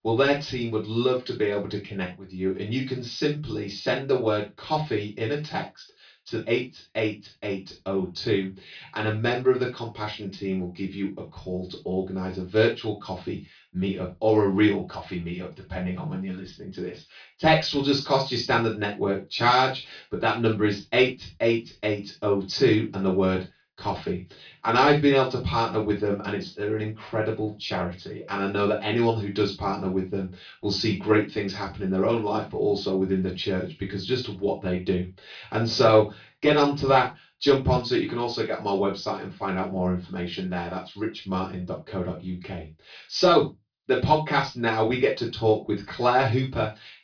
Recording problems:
off-mic speech; far
high frequencies cut off; noticeable; nothing above 5.5 kHz
room echo; slight; dies away in 0.2 s

